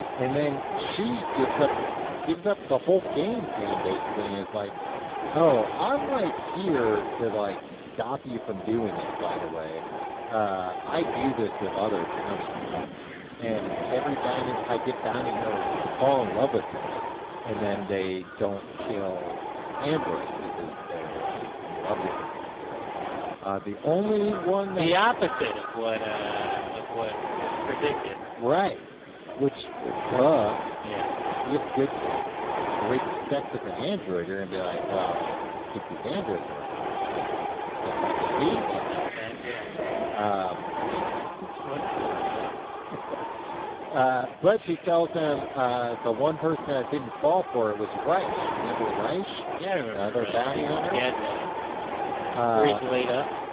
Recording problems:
phone-call audio; poor line; nothing above 3.5 kHz
wind noise on the microphone; heavy; 3 dB below the speech
animal sounds; noticeable; from 12 s on; 15 dB below the speech
murmuring crowd; faint; throughout; 25 dB below the speech

